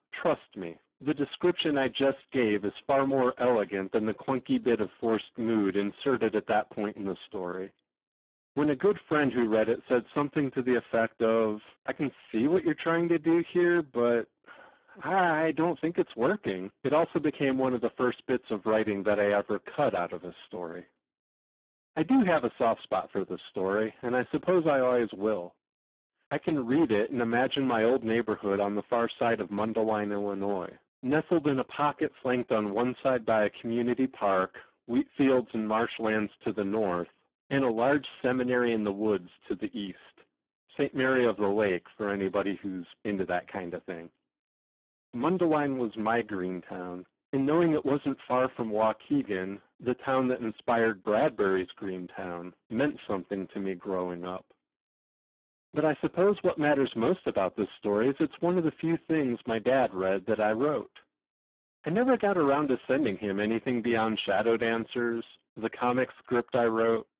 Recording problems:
phone-call audio; poor line
distortion; slight; 8% of the sound clipped

